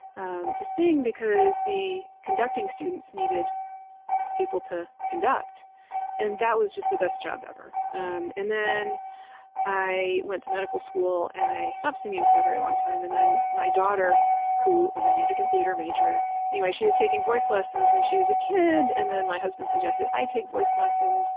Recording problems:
phone-call audio; poor line; nothing above 3 kHz
traffic noise; very loud; throughout; 1 dB above the speech

